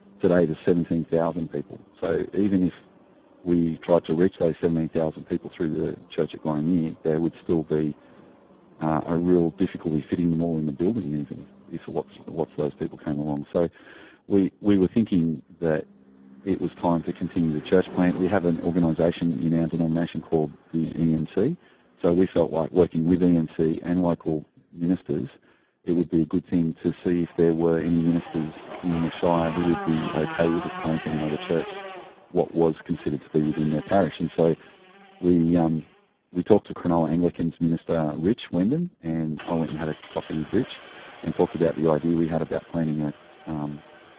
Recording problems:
phone-call audio; poor line; nothing above 8 kHz
traffic noise; noticeable; throughout; 15 dB below the speech

